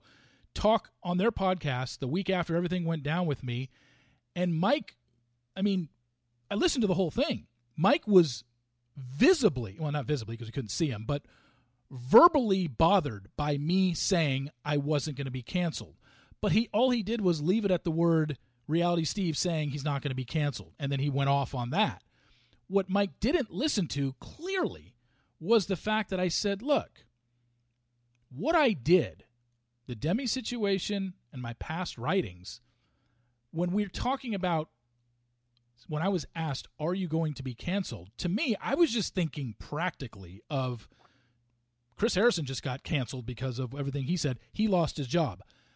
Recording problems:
high frequencies cut off; noticeable; nothing above 8 kHz

